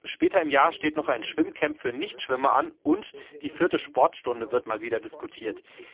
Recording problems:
phone-call audio; poor line; nothing above 3.5 kHz
voice in the background; faint; throughout; 25 dB below the speech

